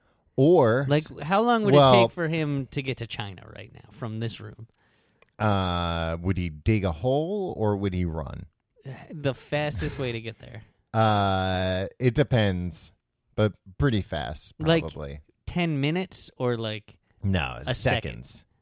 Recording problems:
high frequencies cut off; severe; nothing above 4 kHz

